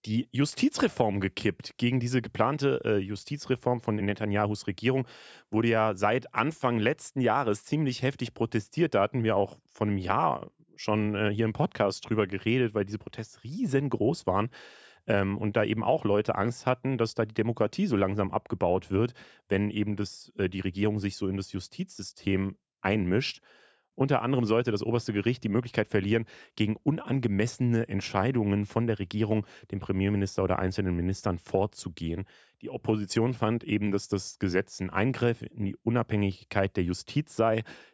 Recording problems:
high frequencies cut off; noticeable; nothing above 8 kHz

